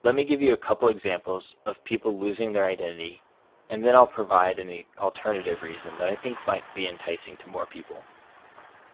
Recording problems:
phone-call audio; poor line
traffic noise; faint; throughout; 20 dB below the speech

